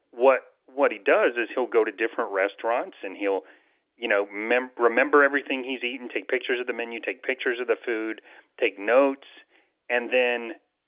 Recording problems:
phone-call audio

